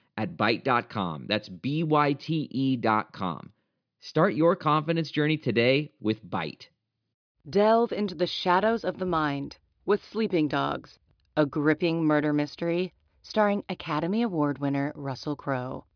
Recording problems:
high frequencies cut off; noticeable; nothing above 5.5 kHz

